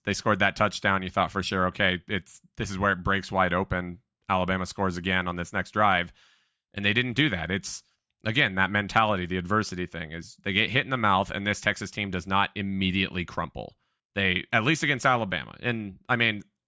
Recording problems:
high frequencies cut off; noticeable; nothing above 8 kHz

